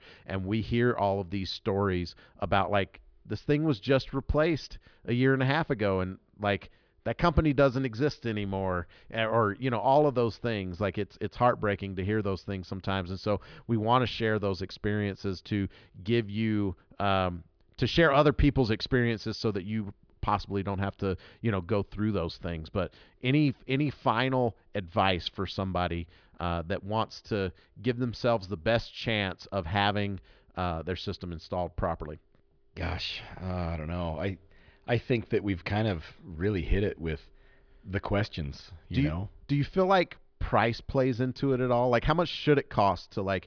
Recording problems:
high frequencies cut off; noticeable; nothing above 5.5 kHz

